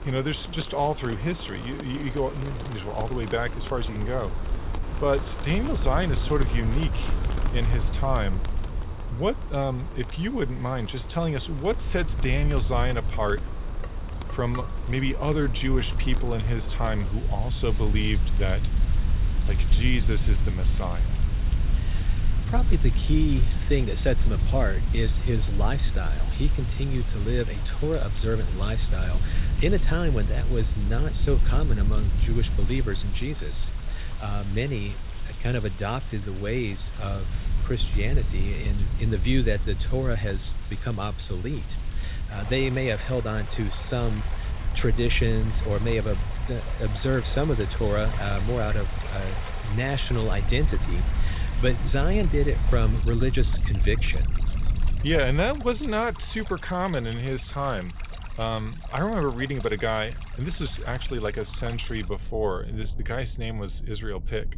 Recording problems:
high frequencies cut off; severe; nothing above 4 kHz
rain or running water; noticeable; throughout; 15 dB below the speech
low rumble; noticeable; throughout; 15 dB below the speech
clattering dishes; faint; from 13 to 15 s; peak 10 dB below the speech

